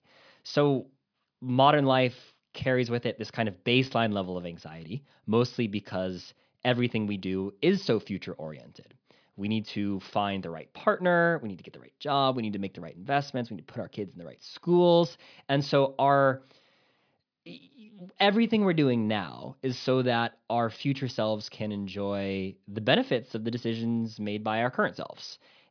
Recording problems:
high frequencies cut off; noticeable; nothing above 5.5 kHz

